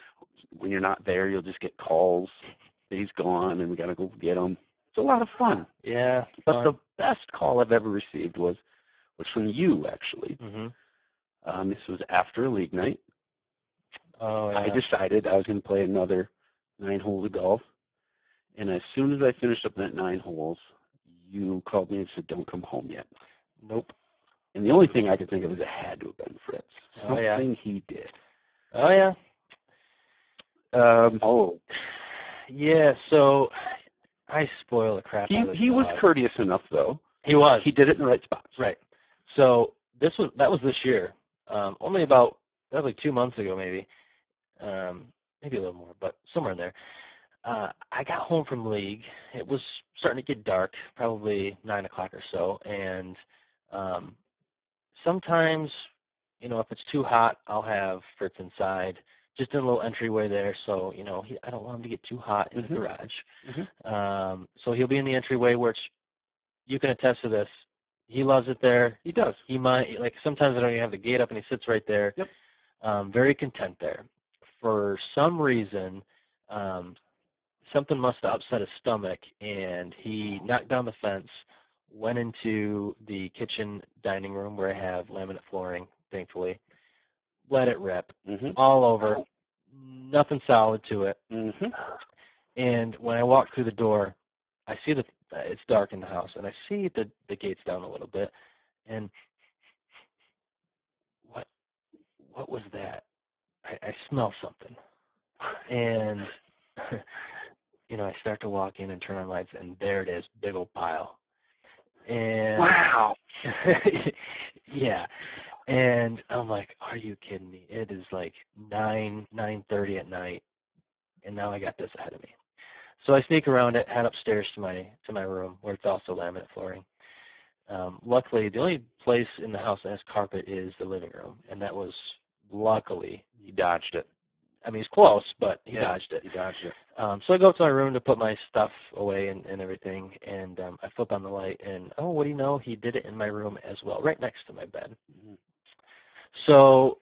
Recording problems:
phone-call audio; poor line

